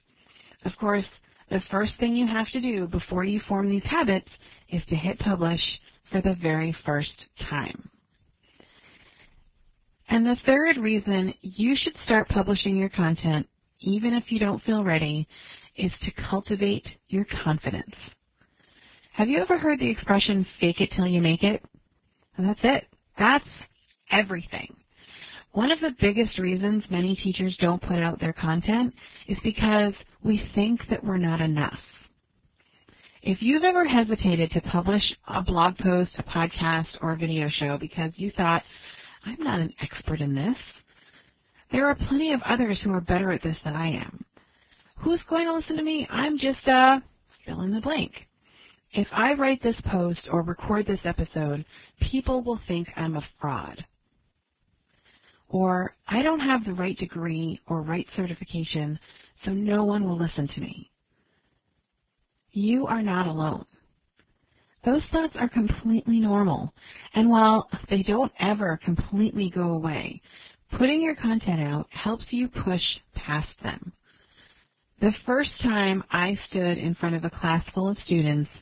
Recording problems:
garbled, watery; badly; nothing above 4 kHz
high frequencies cut off; slight

